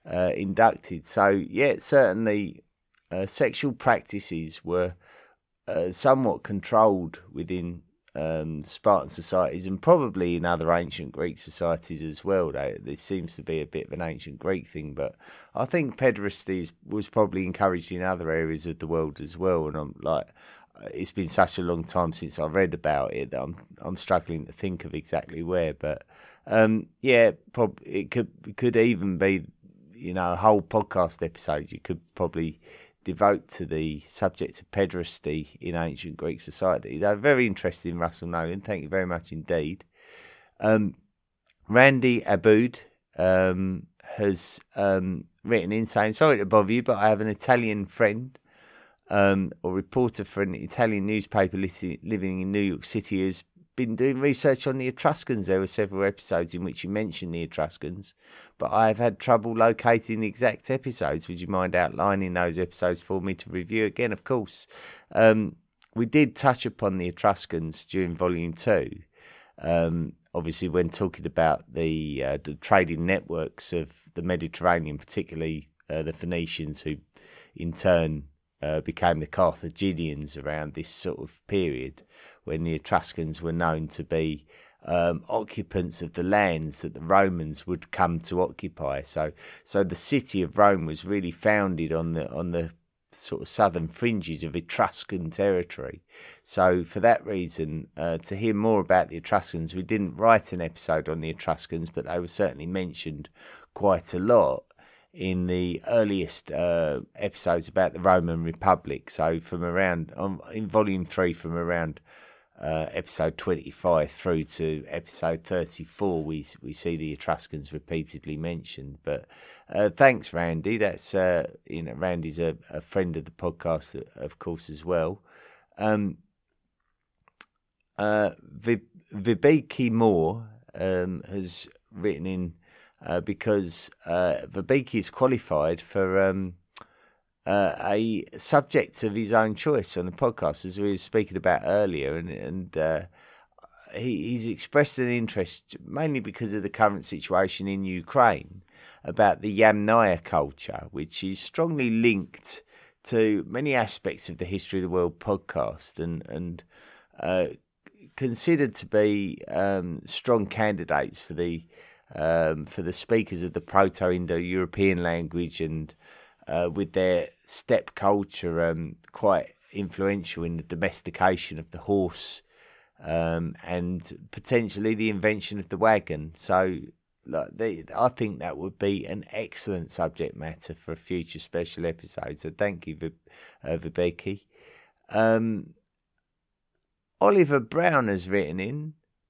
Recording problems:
high frequencies cut off; severe; nothing above 4 kHz

